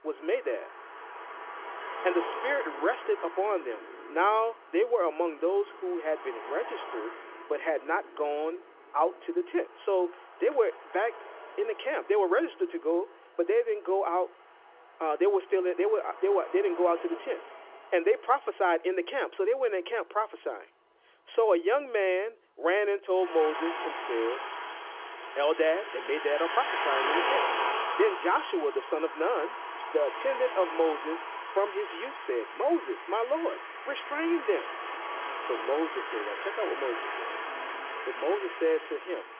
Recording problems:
phone-call audio
traffic noise; loud; throughout; 6 dB below the speech

